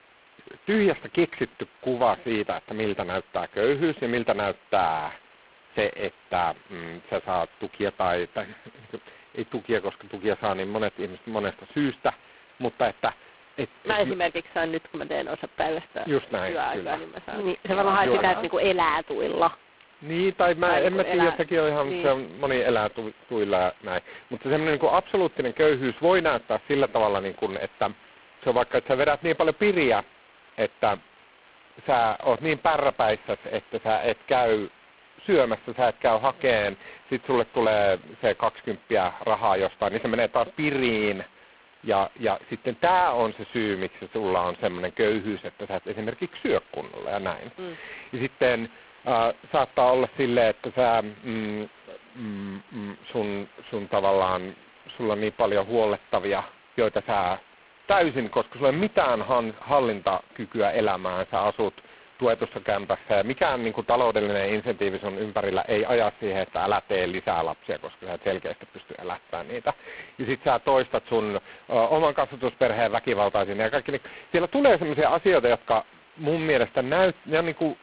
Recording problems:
phone-call audio; poor line; nothing above 4 kHz
hiss; faint; throughout; 30 dB below the speech

